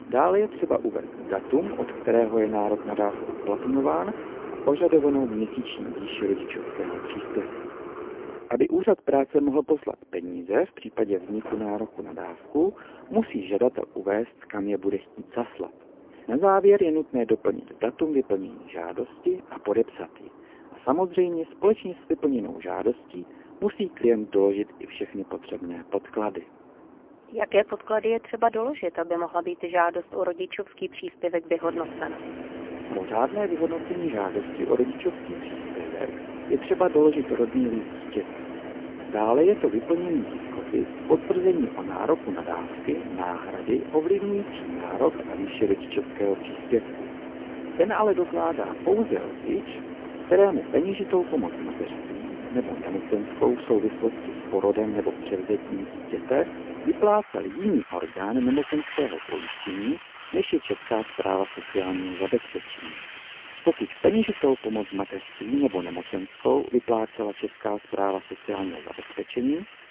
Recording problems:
phone-call audio; poor line; nothing above 3 kHz
traffic noise; noticeable; throughout; 10 dB below the speech

